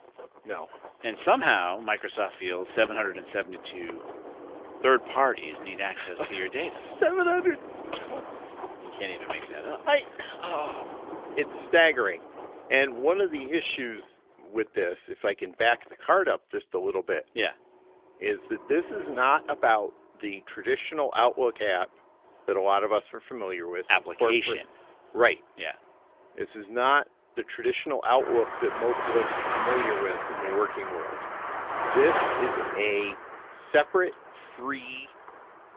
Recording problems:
phone-call audio; nothing above 3.5 kHz
traffic noise; loud; throughout; 8 dB below the speech

